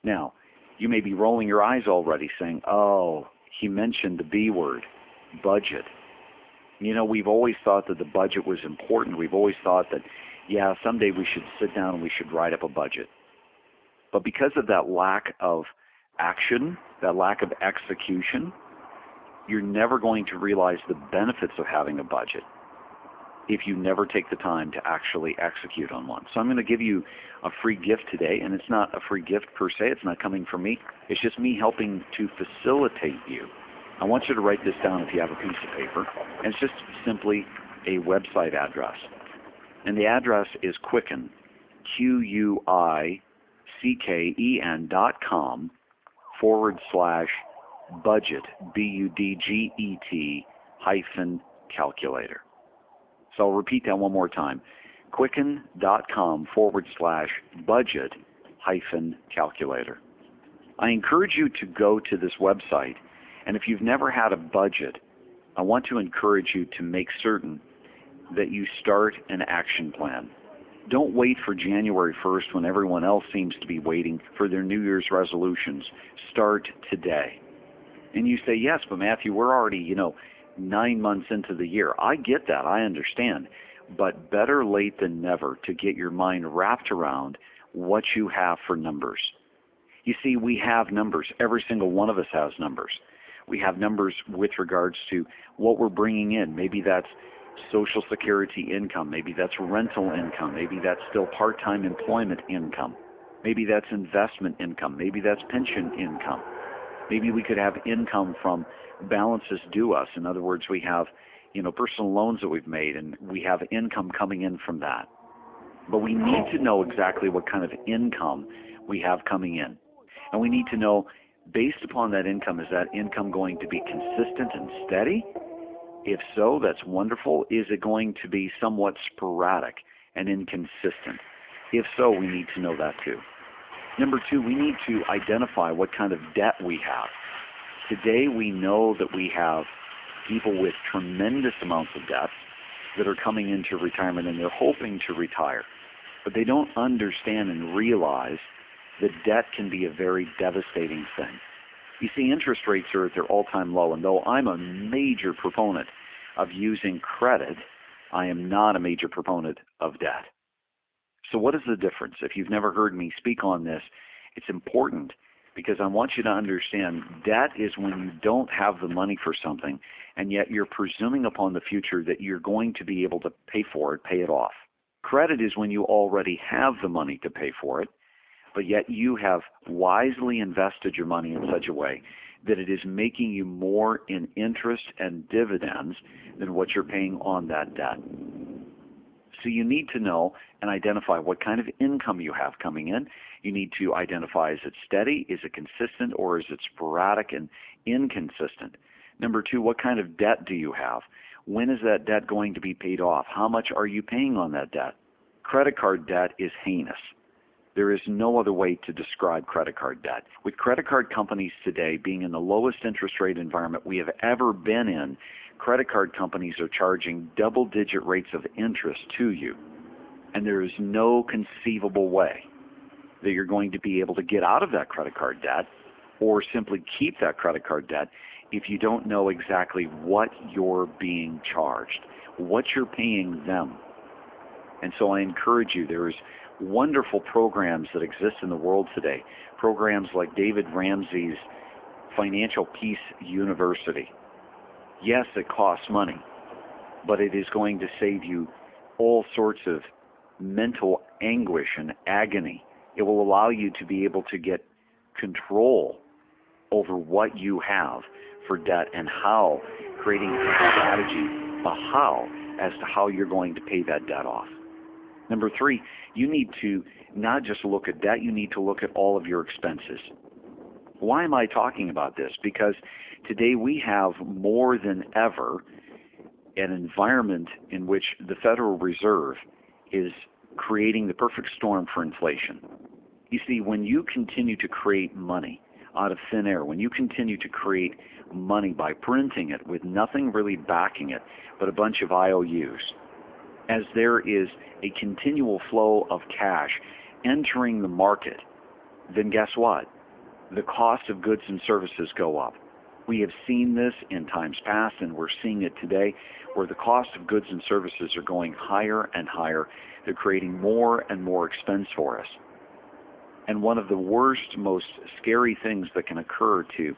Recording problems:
phone-call audio; poor line; nothing above 3.5 kHz
traffic noise; noticeable; throughout; 15 dB below the speech

